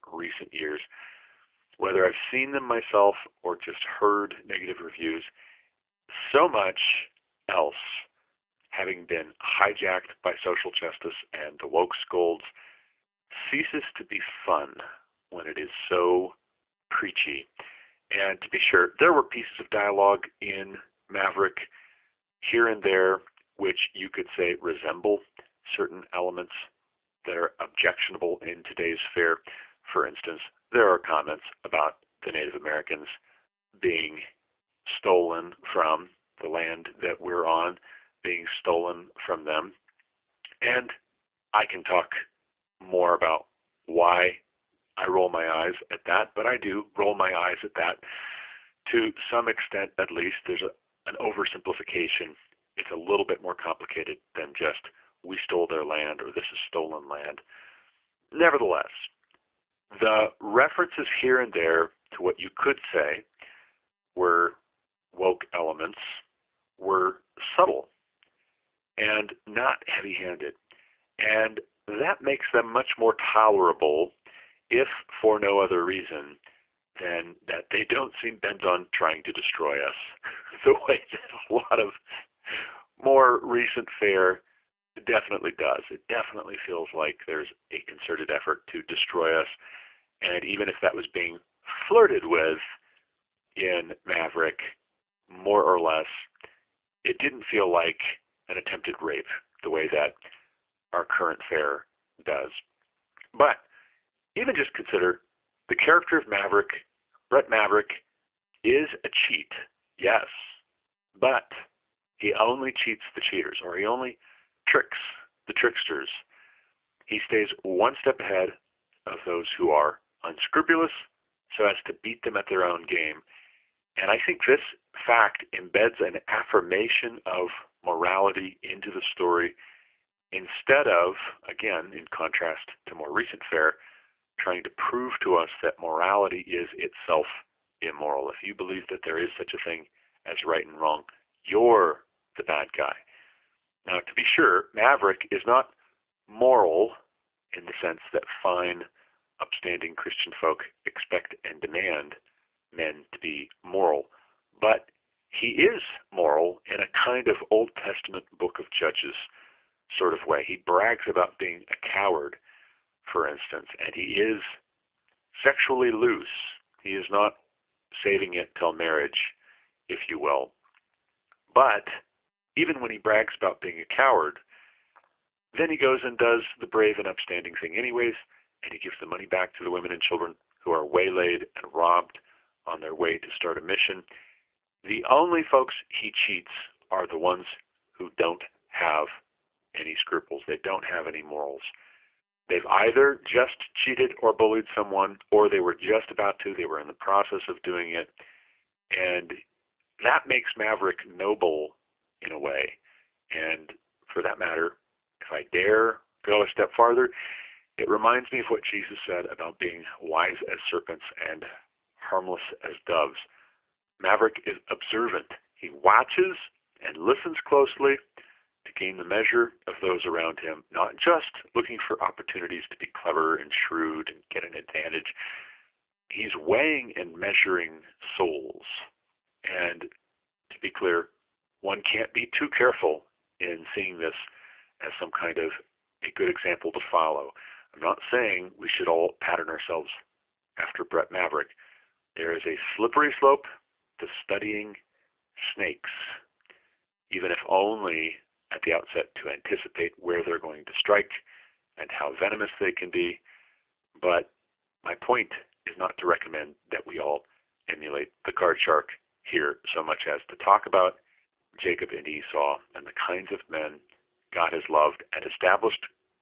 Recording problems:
phone-call audio; poor line; nothing above 3 kHz

